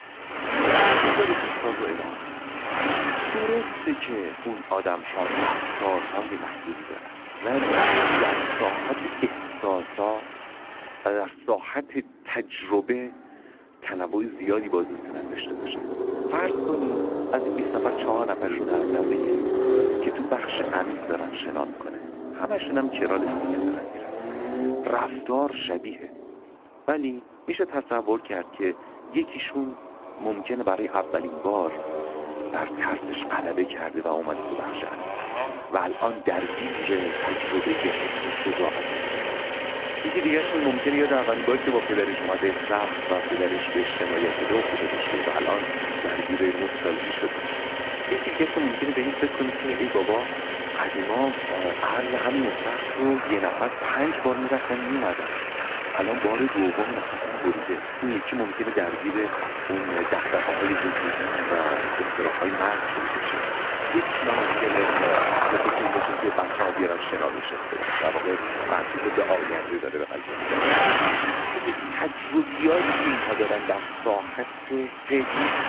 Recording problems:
phone-call audio
traffic noise; very loud; throughout; 1 dB above the speech

